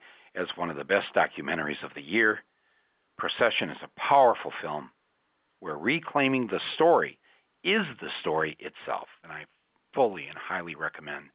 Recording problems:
phone-call audio

